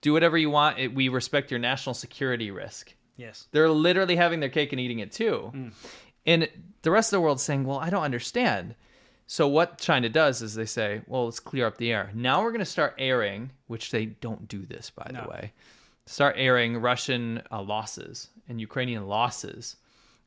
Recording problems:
high frequencies cut off; noticeable; nothing above 8 kHz

